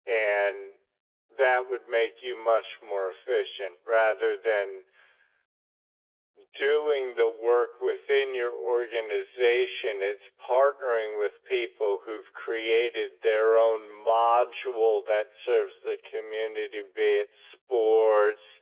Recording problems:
wrong speed, natural pitch; too slow; 0.6 times normal speed
phone-call audio; nothing above 3.5 kHz

